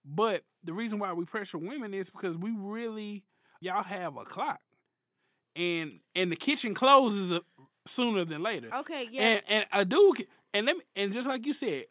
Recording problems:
high frequencies cut off; severe; nothing above 4 kHz

